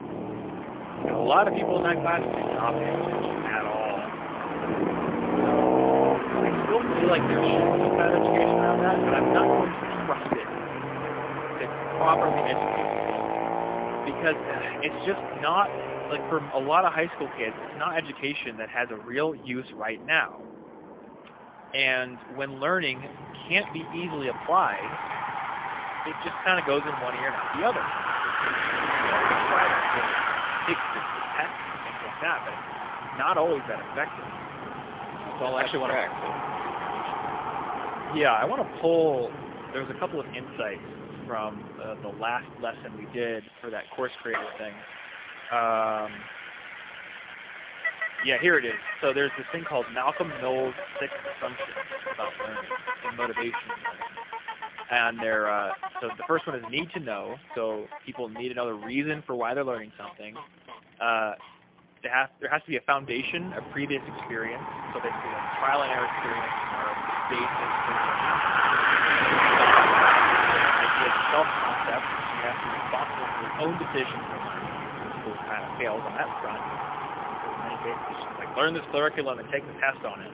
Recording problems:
phone-call audio; poor line; nothing above 3.5 kHz
traffic noise; very loud; throughout; 1 dB above the speech

